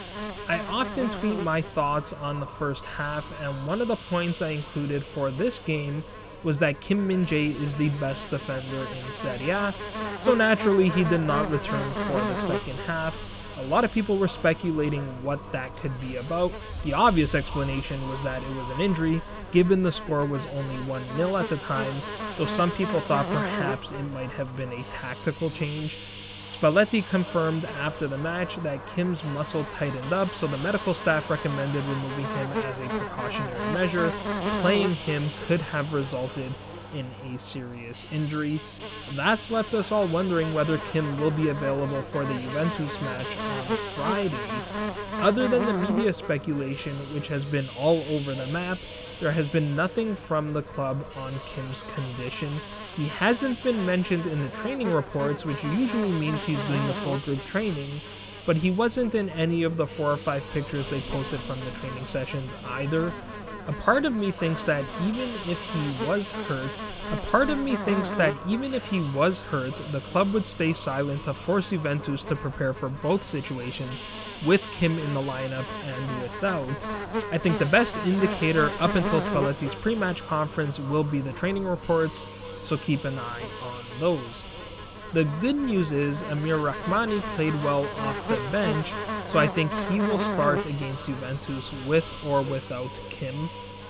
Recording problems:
high frequencies cut off; severe; nothing above 4 kHz
echo of what is said; noticeable; throughout; 510 ms later, 20 dB below the speech
electrical hum; loud; throughout; 50 Hz, 7 dB below the speech
hiss; noticeable; throughout; 15 dB below the speech
wind in the background; faint; throughout; 20 dB below the speech

